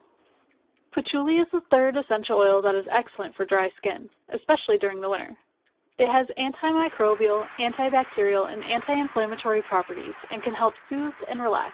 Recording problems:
phone-call audio; poor line; nothing above 3.5 kHz
traffic noise; noticeable; throughout; 20 dB below the speech

